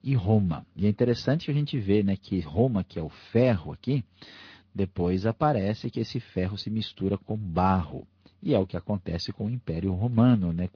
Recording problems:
high frequencies cut off; noticeable; nothing above 5.5 kHz
garbled, watery; slightly

